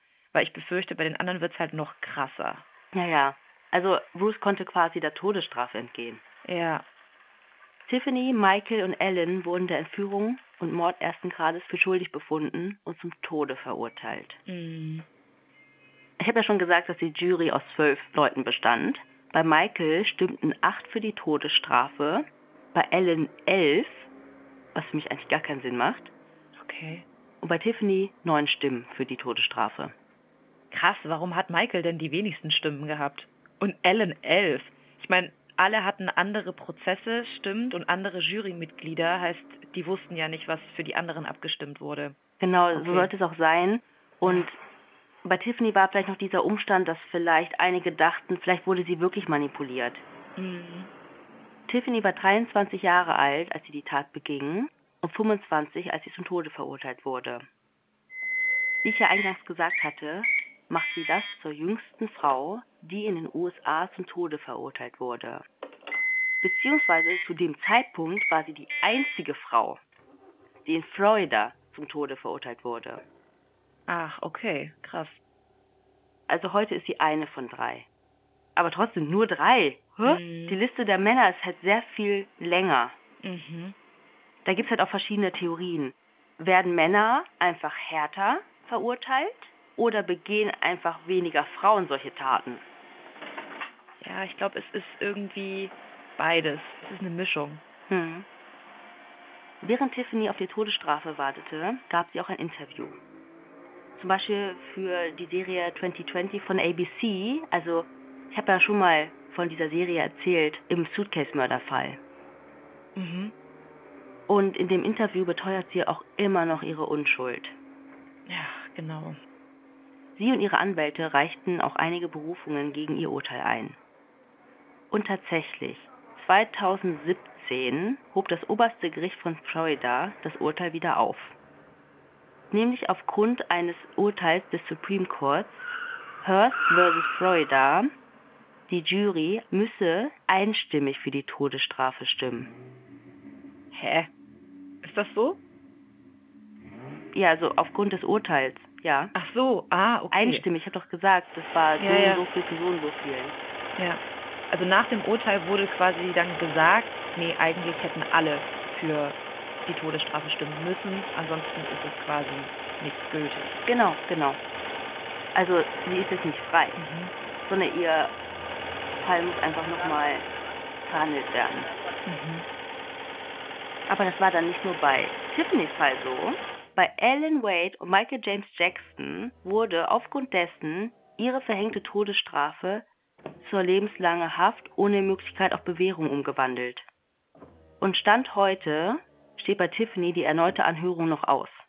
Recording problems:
phone-call audio; nothing above 3.5 kHz
traffic noise; loud; throughout; 6 dB below the speech

